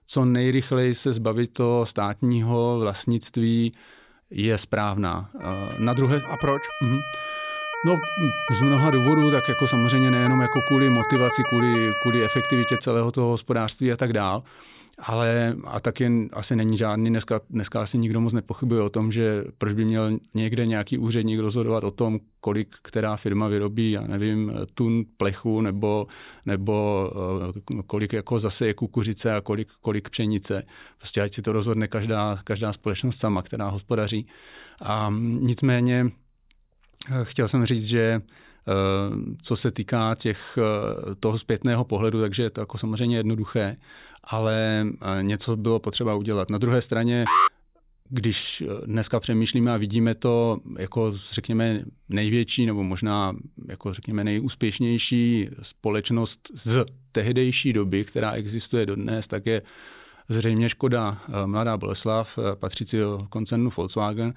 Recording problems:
high frequencies cut off; severe; nothing above 4 kHz
siren; loud; from 5.5 to 13 s; peak level with the speech
alarm; loud; at 47 s; peak 5 dB above the speech

